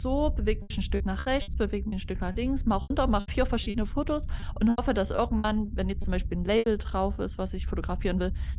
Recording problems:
high frequencies cut off; severe; nothing above 4 kHz
low rumble; faint; throughout; 25 dB below the speech
choppy; very; 11% of the speech affected

